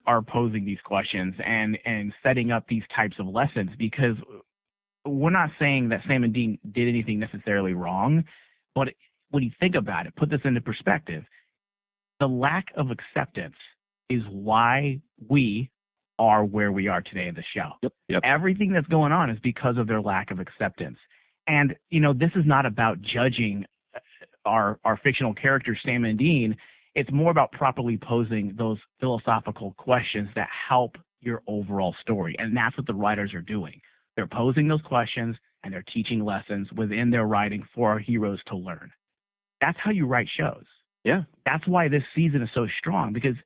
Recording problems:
phone-call audio; poor line

